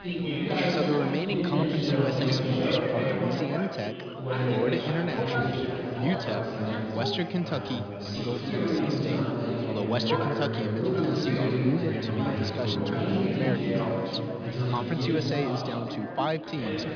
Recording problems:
high frequencies cut off; noticeable; nothing above 5.5 kHz
chatter from many people; very loud; throughout; 3 dB above the speech

